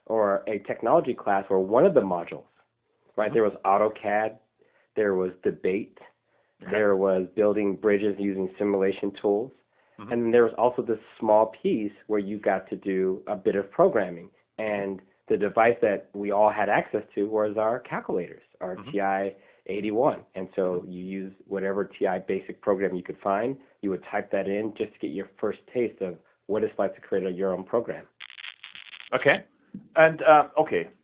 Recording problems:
muffled; very; fading above 1.5 kHz
phone-call audio
crackling; noticeable; from 28 to 29 s, mostly in the pauses; 15 dB below the speech

